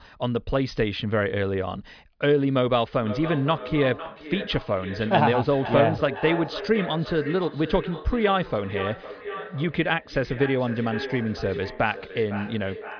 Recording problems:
echo of what is said; strong; from 3 s on; 510 ms later, 10 dB below the speech
high frequencies cut off; noticeable; nothing above 5.5 kHz

